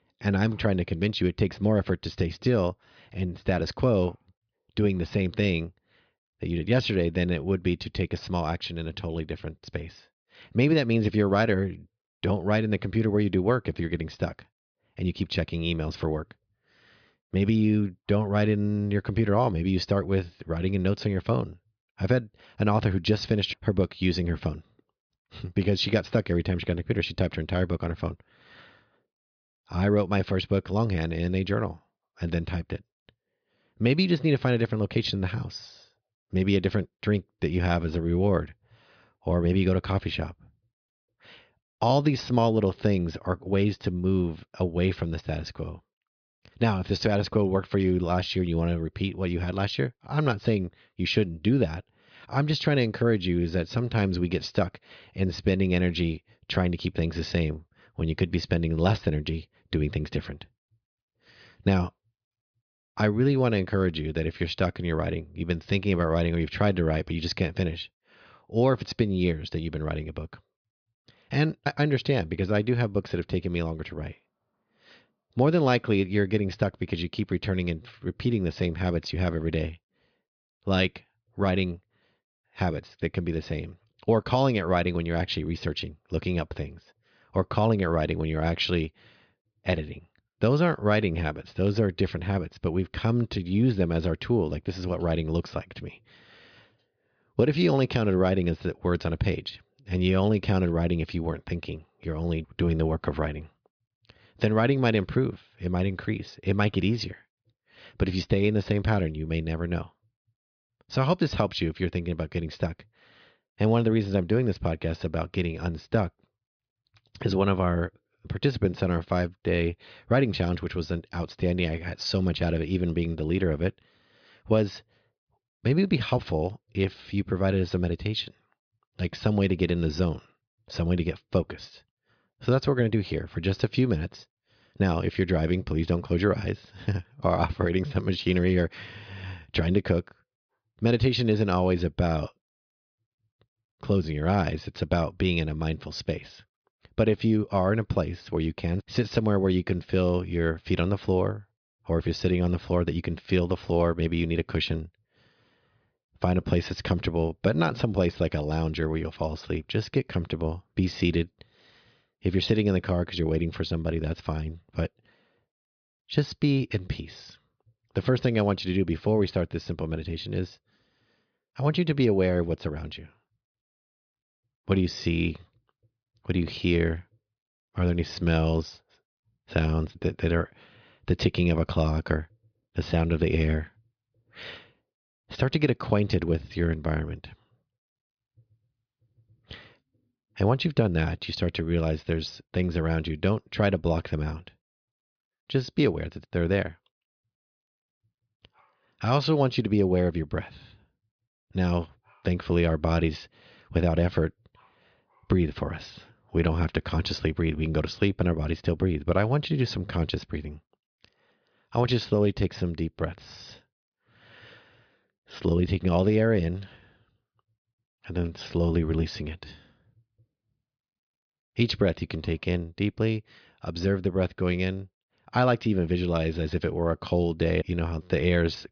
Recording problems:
high frequencies cut off; noticeable; nothing above 5.5 kHz

